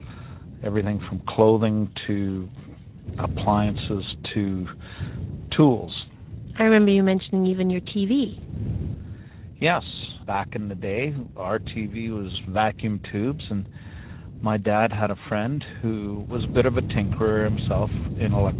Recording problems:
high frequencies cut off; severe; nothing above 4 kHz
garbled, watery; slightly
wind noise on the microphone; occasional gusts; 20 dB below the speech

